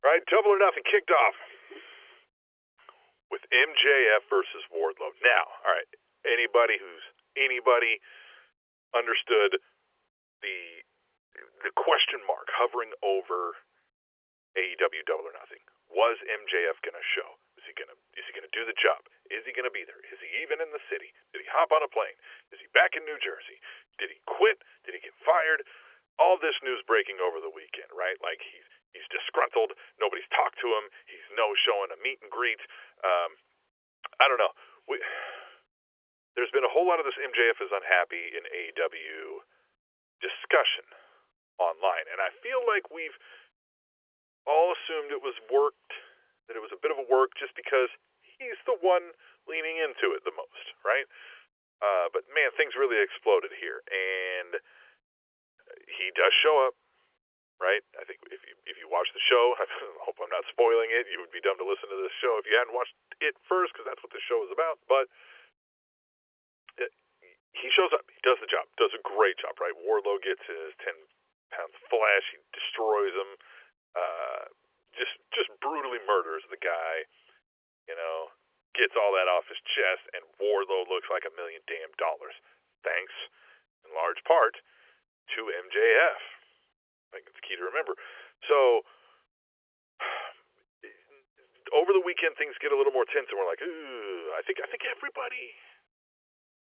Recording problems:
phone-call audio; nothing above 3.5 kHz

